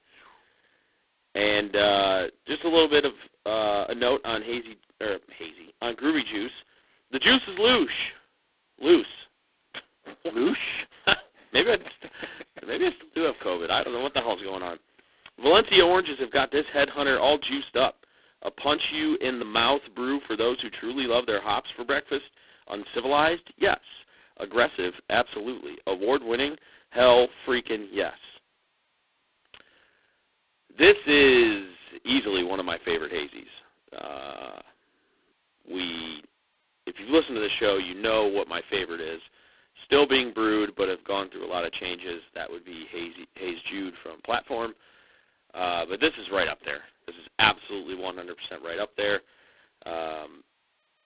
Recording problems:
phone-call audio; poor line

